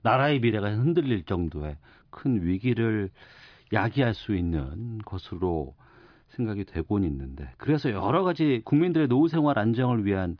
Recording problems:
high frequencies cut off; noticeable; nothing above 5.5 kHz

